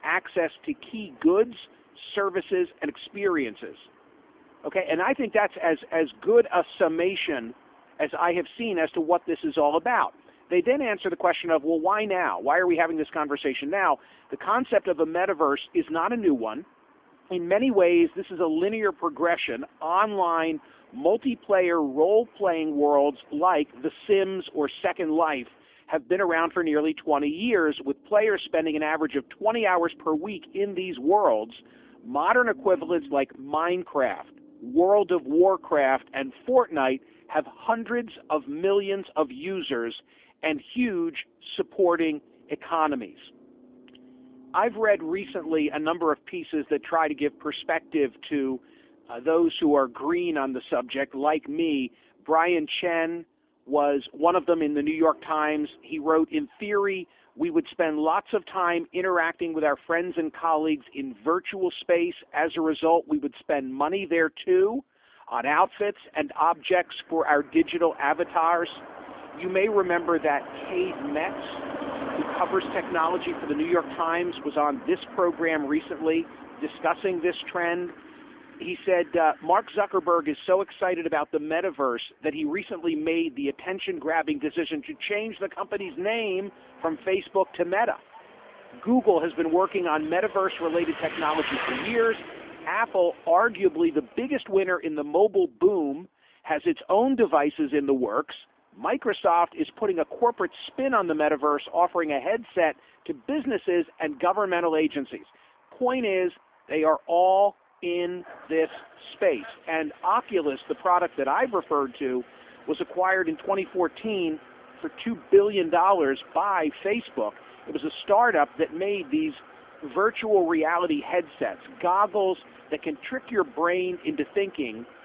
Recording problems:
phone-call audio; nothing above 3.5 kHz
traffic noise; noticeable; throughout; 15 dB below the speech

